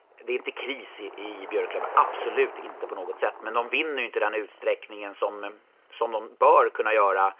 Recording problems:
phone-call audio
traffic noise; noticeable; throughout; 15 dB below the speech

